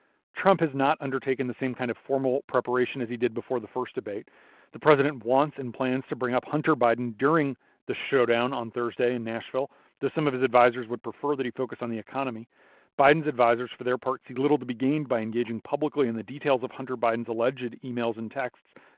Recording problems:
phone-call audio

